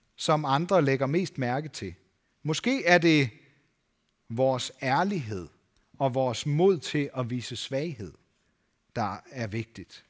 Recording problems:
high frequencies cut off; noticeable; nothing above 8 kHz

